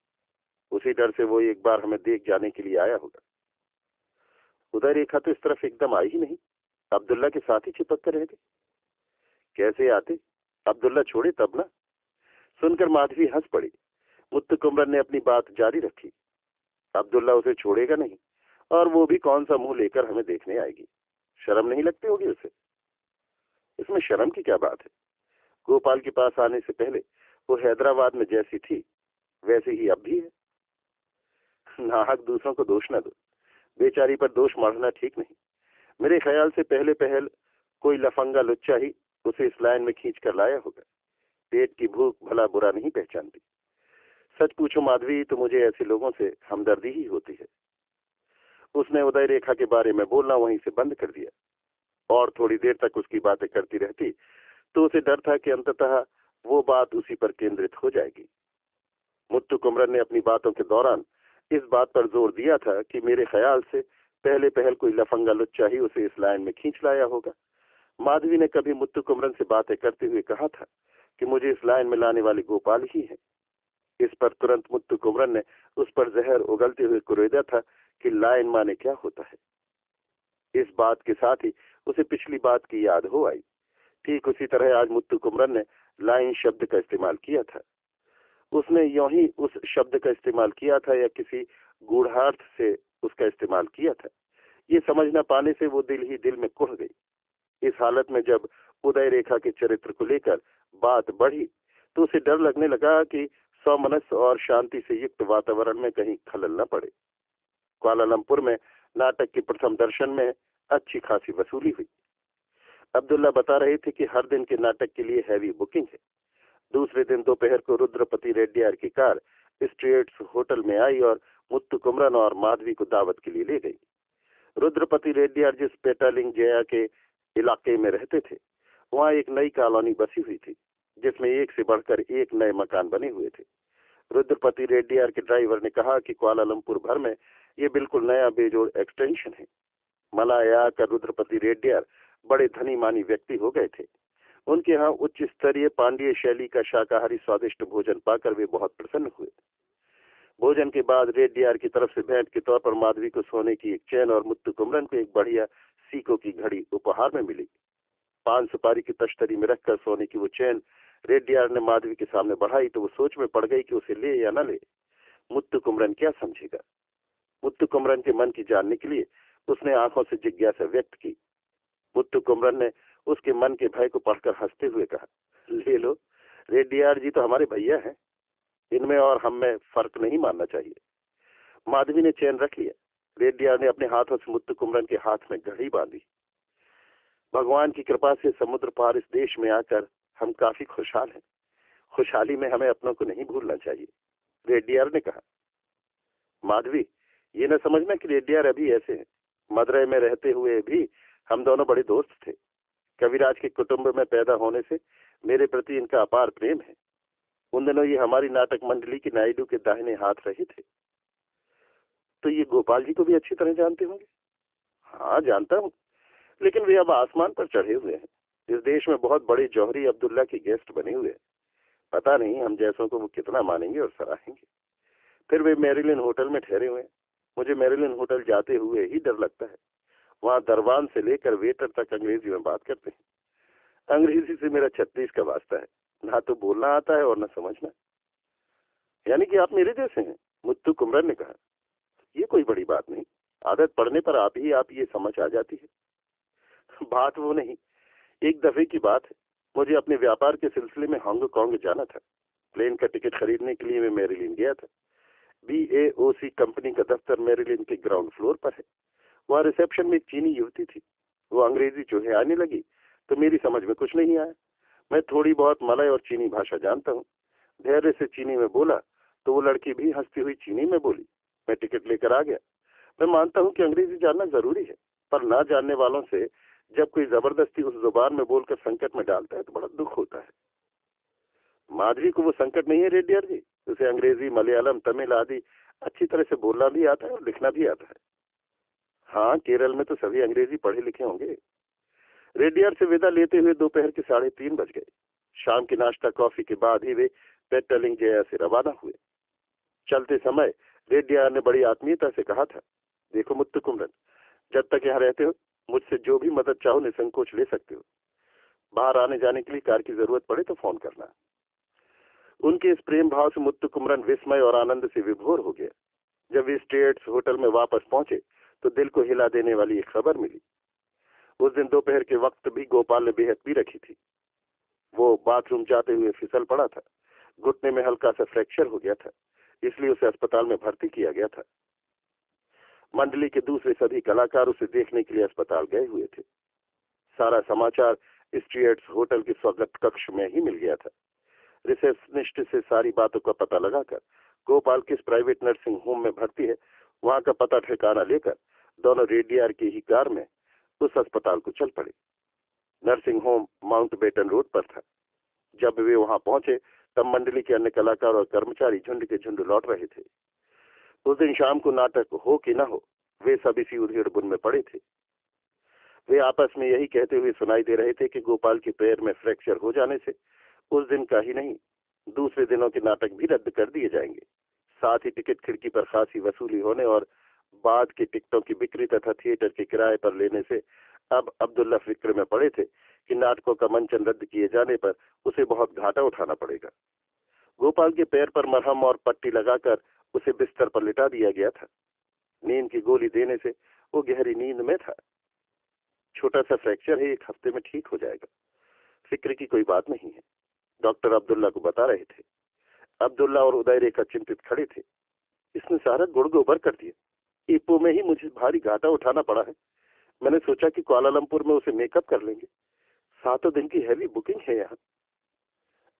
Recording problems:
phone-call audio; nothing above 3 kHz

